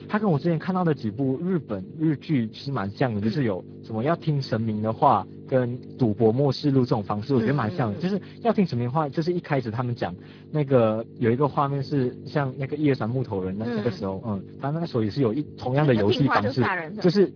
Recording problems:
garbled, watery; badly
high frequencies cut off; noticeable; nothing above 5 kHz
electrical hum; faint; throughout; 50 Hz, 20 dB below the speech

